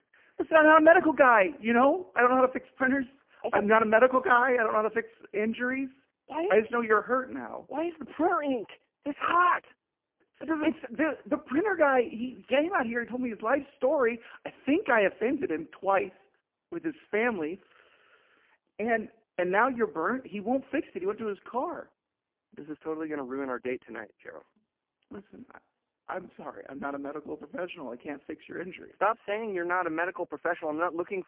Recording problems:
phone-call audio; poor line

